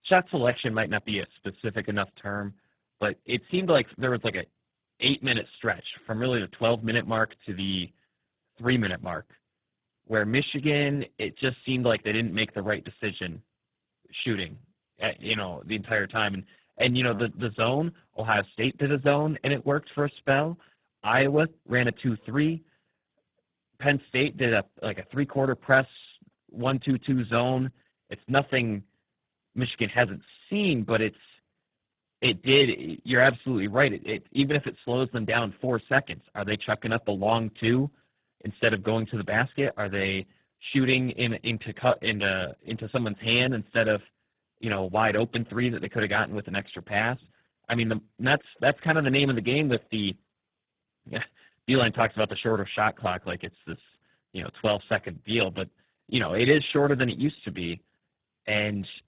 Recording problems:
garbled, watery; badly
high frequencies cut off; severe; nothing above 3.5 kHz

